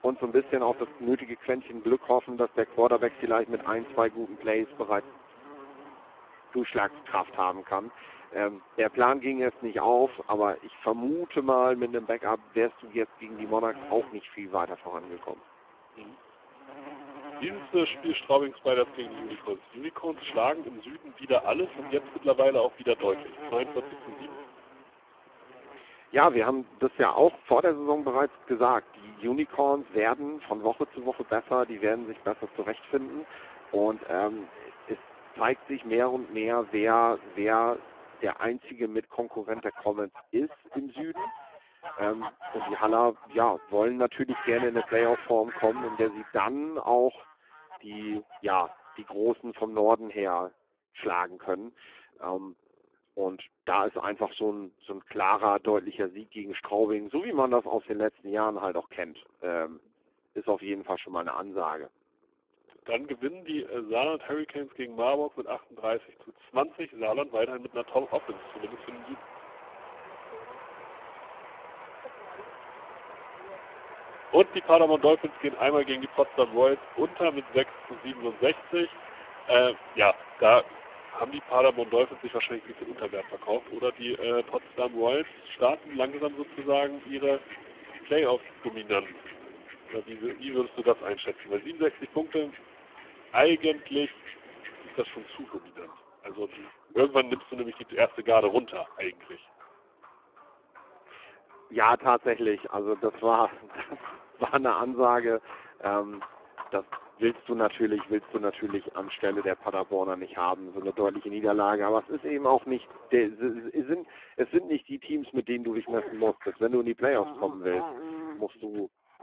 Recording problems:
phone-call audio; poor line
animal sounds; noticeable; throughout; 20 dB below the speech

